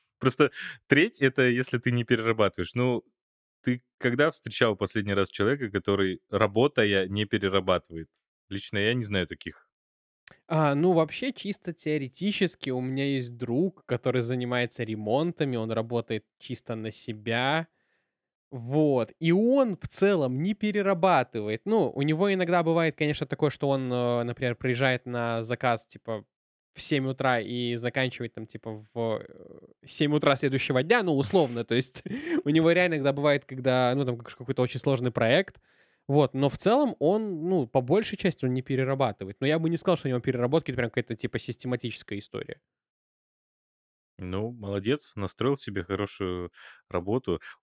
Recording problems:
high frequencies cut off; severe; nothing above 4 kHz

